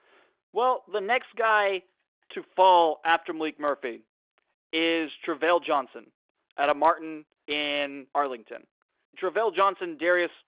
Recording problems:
phone-call audio; nothing above 3.5 kHz

